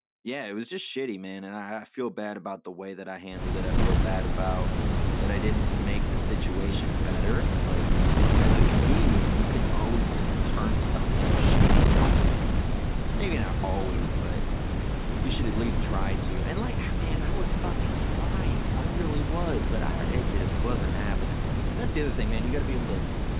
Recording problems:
high frequencies cut off; severe; nothing above 4 kHz
wind noise on the microphone; heavy; from 3.5 s on; 3 dB above the speech

